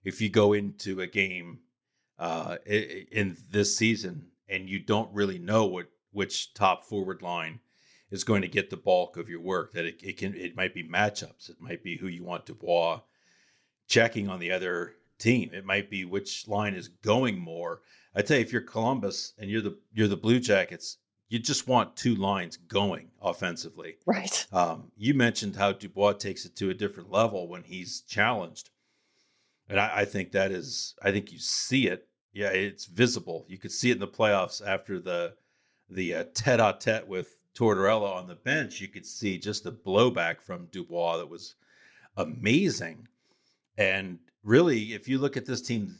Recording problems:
high frequencies cut off; noticeable; nothing above 8 kHz

